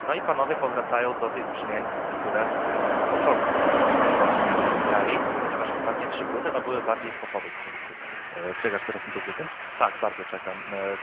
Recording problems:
phone-call audio
traffic noise; very loud; throughout; 2 dB above the speech

